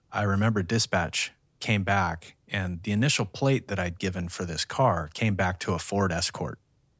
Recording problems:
high frequencies cut off; noticeable; nothing above 8 kHz

